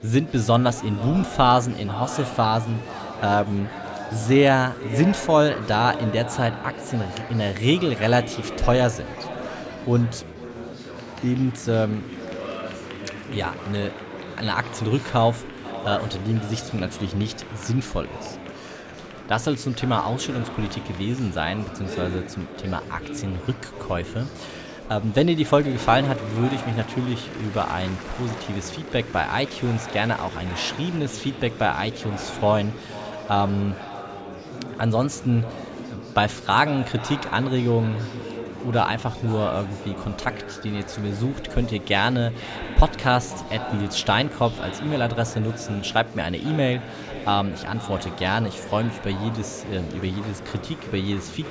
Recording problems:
echo of what is said; noticeable; throughout; 490 ms later, 15 dB below the speech
high frequencies cut off; noticeable; nothing above 8 kHz
murmuring crowd; noticeable; throughout; 15 dB below the speech

